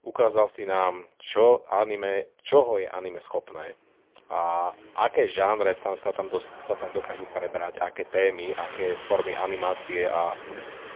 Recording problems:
phone-call audio; poor line; nothing above 3.5 kHz
traffic noise; noticeable; throughout; 15 dB below the speech

